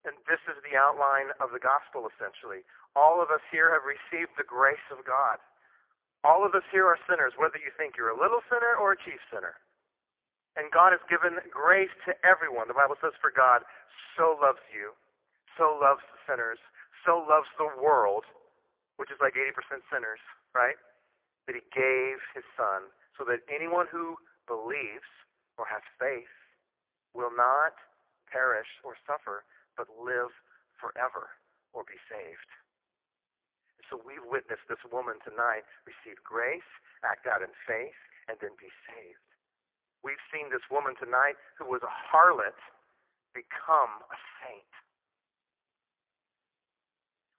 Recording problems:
phone-call audio; poor line

